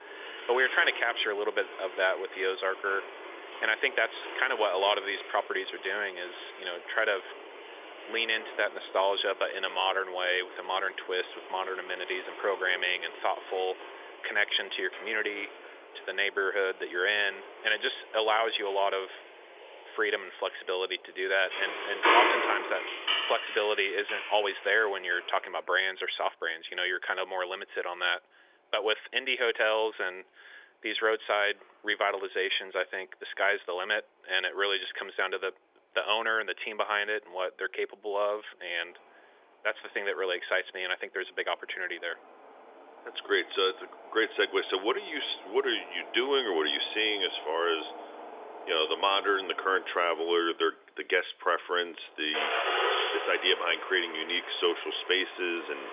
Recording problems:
phone-call audio; nothing above 3.5 kHz
traffic noise; loud; throughout; 7 dB below the speech

